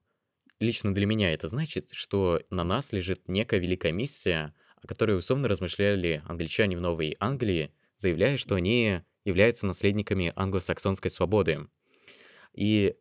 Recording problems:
high frequencies cut off; severe; nothing above 4 kHz

